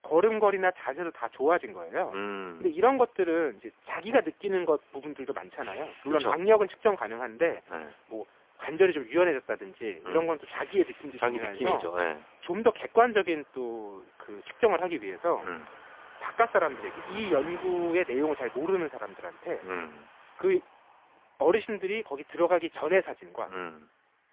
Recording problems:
phone-call audio; poor line; nothing above 3.5 kHz
traffic noise; faint; throughout; 20 dB below the speech

